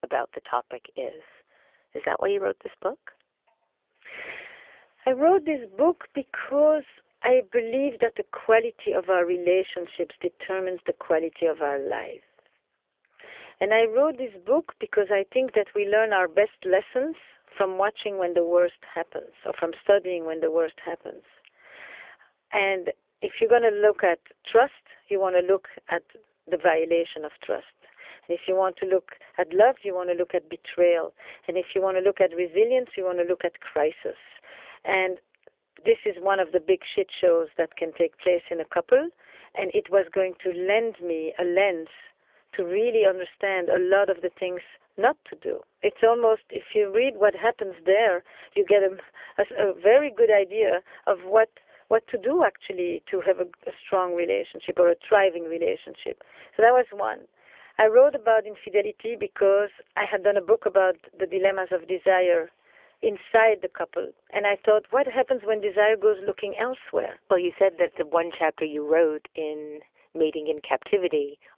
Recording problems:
phone-call audio; poor line; nothing above 3.5 kHz

